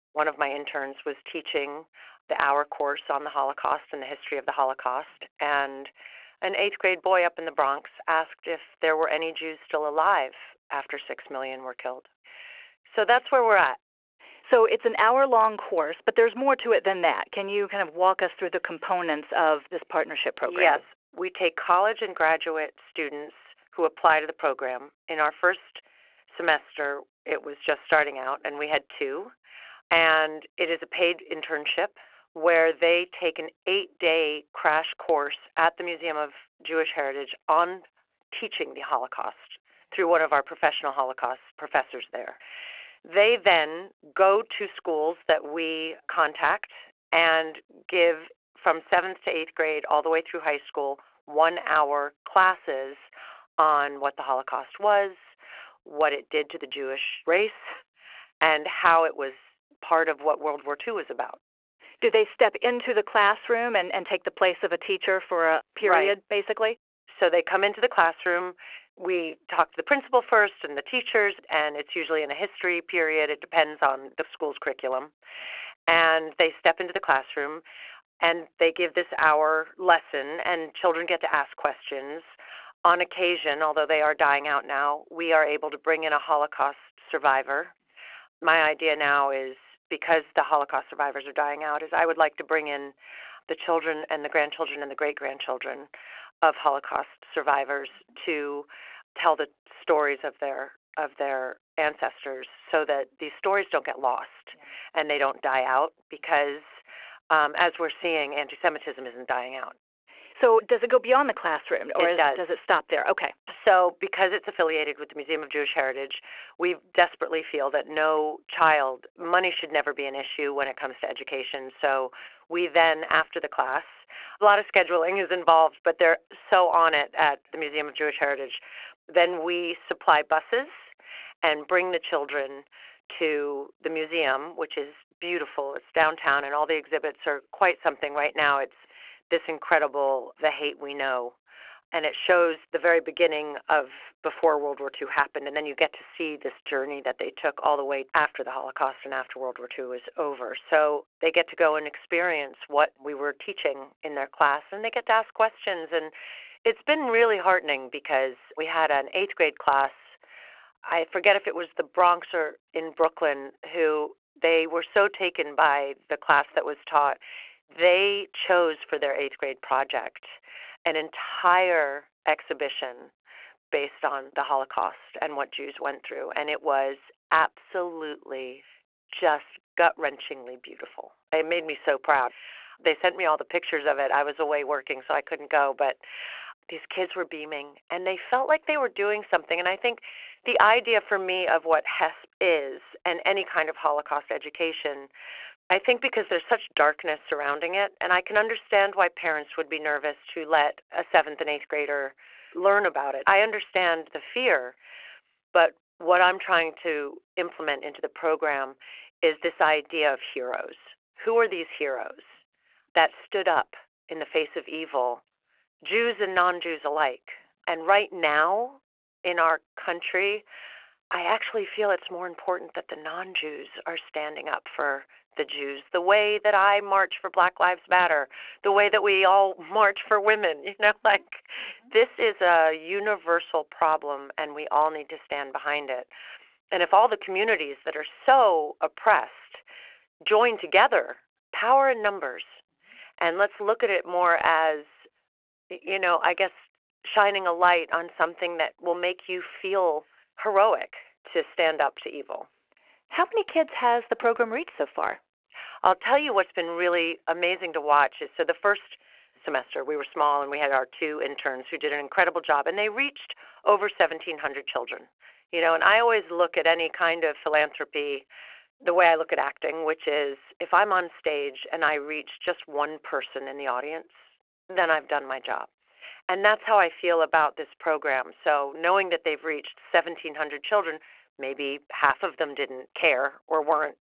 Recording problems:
phone-call audio

